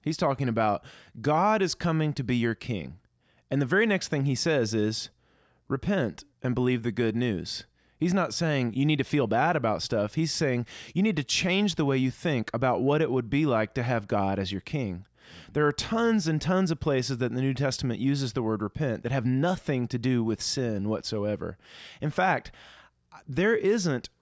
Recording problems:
high frequencies cut off; noticeable; nothing above 8 kHz

